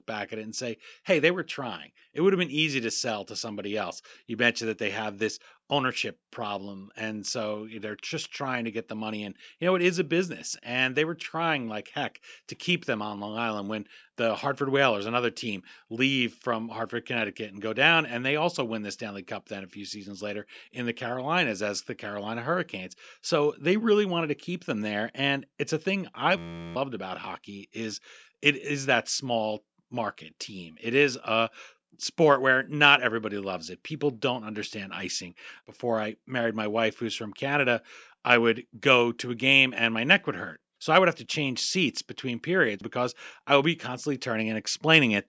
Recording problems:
high frequencies cut off; noticeable; nothing above 8 kHz
audio freezing; at 26 s

